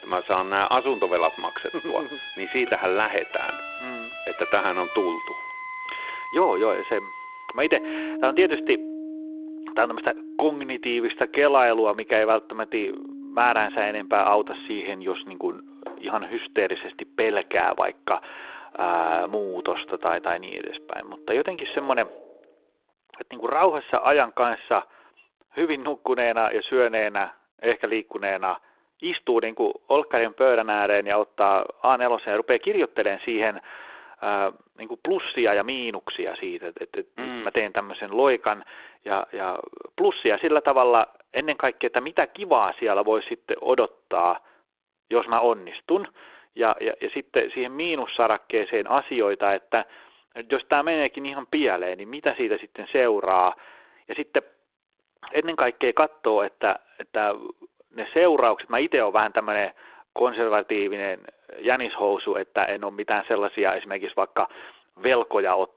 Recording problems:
phone-call audio
background music; noticeable; until 22 s; 10 dB below the speech

